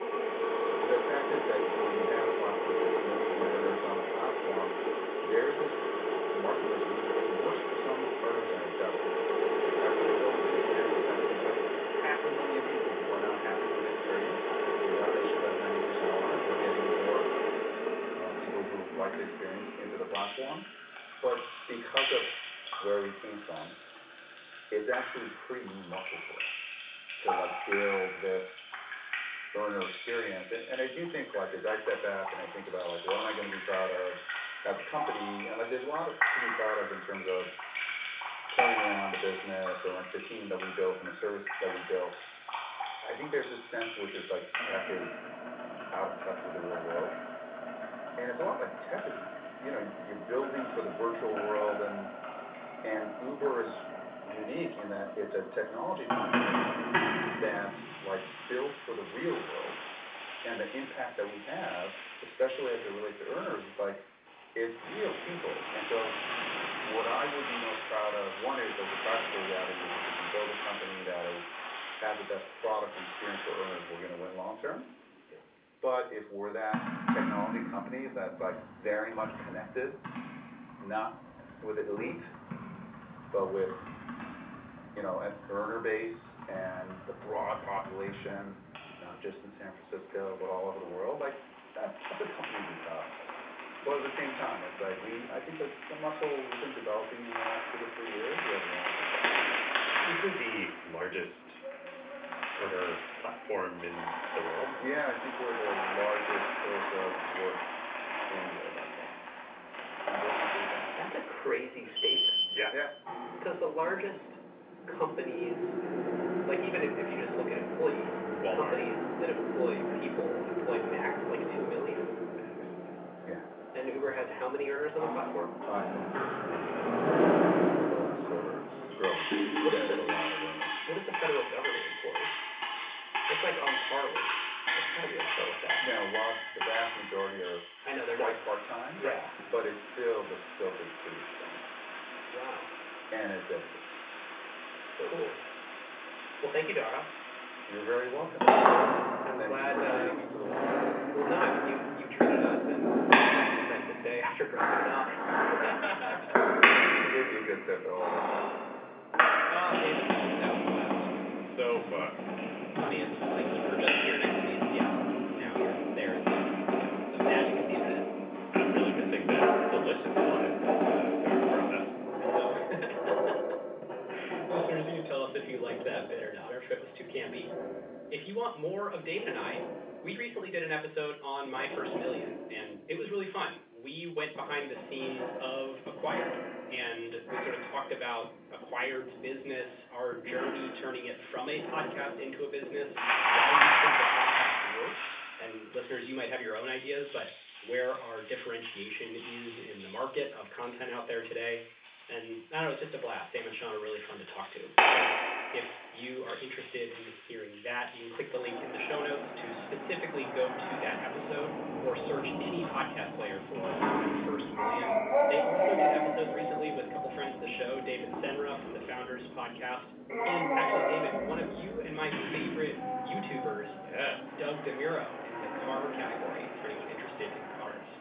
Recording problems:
off-mic speech; far
room echo; slight; dies away in 0.3 s
phone-call audio; nothing above 3.5 kHz
household noises; very loud; throughout; 5 dB above the speech

